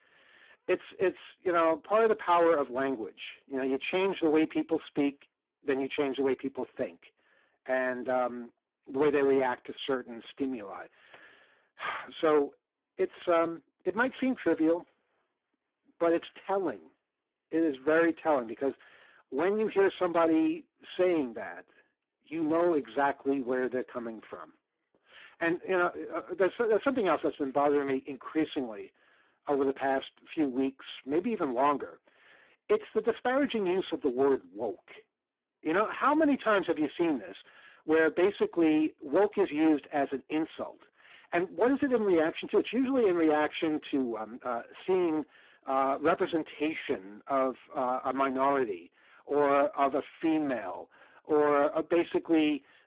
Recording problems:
phone-call audio; poor line
distortion; slight; 7% of the sound clipped

